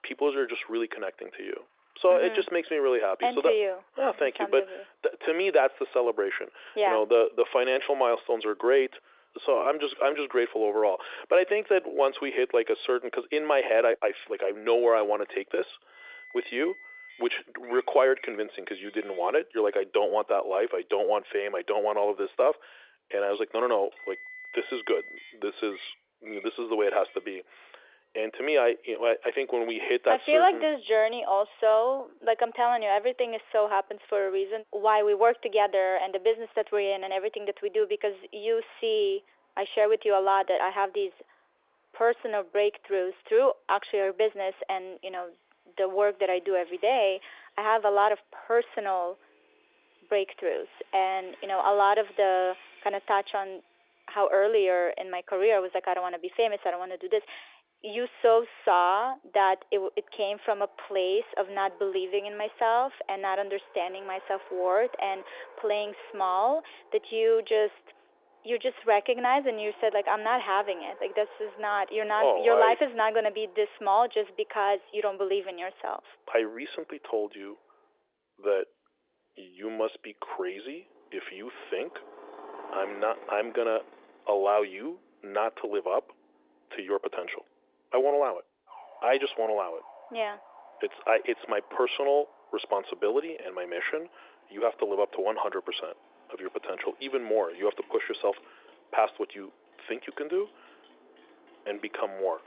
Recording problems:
phone-call audio; nothing above 3.5 kHz
traffic noise; faint; throughout; 25 dB below the speech

